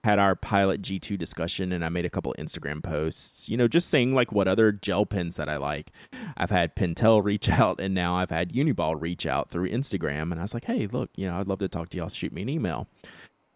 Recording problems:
high frequencies cut off; severe; nothing above 4 kHz

